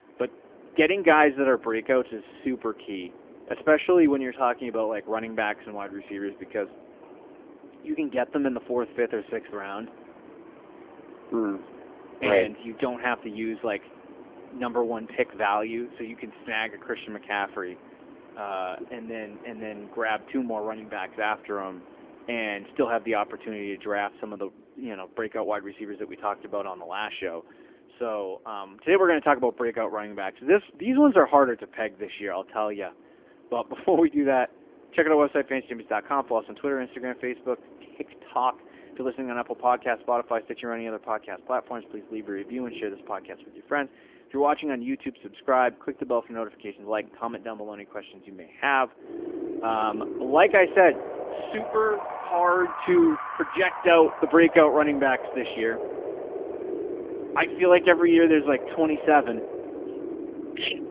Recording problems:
phone-call audio; nothing above 3.5 kHz
wind in the background; noticeable; throughout; 15 dB below the speech

